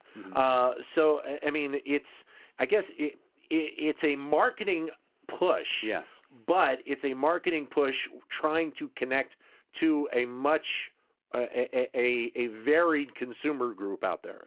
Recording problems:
phone-call audio

